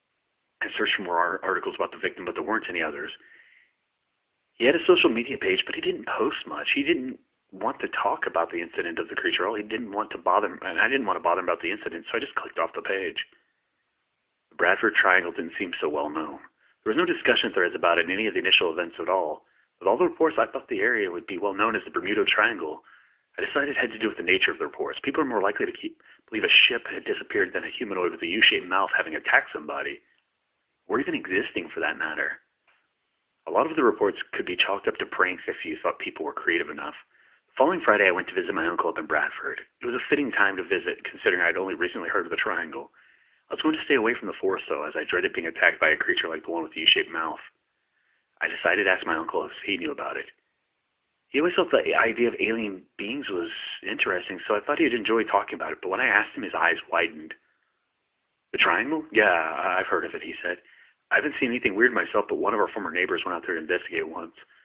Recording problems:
phone-call audio; nothing above 3 kHz

